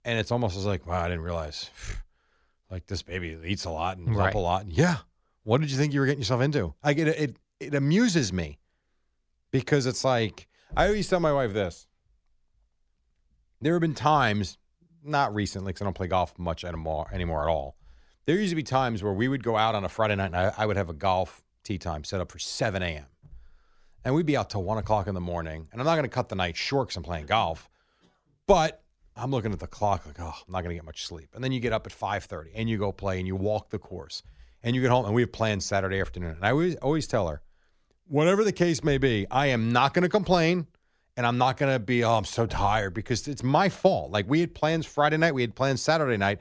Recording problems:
high frequencies cut off; noticeable; nothing above 8 kHz

